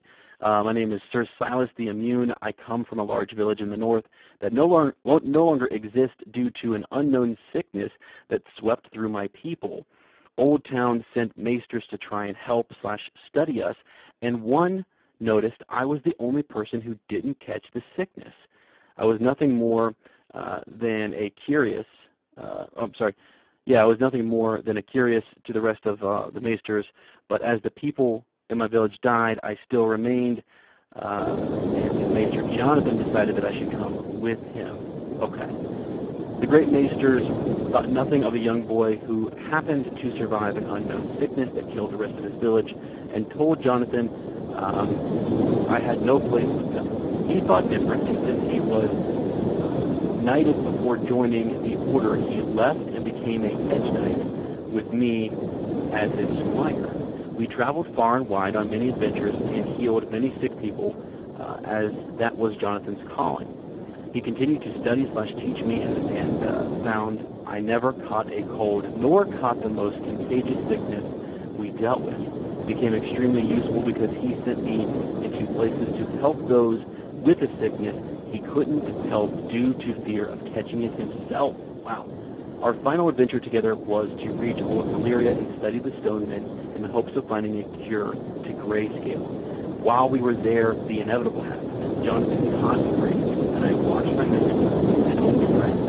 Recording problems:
phone-call audio; poor line
wind noise on the microphone; heavy; from 31 s on; 5 dB below the speech

